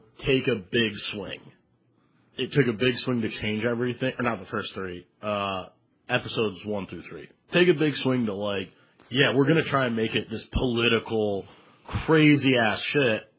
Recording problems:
garbled, watery; badly
high frequencies cut off; severe; nothing above 4 kHz

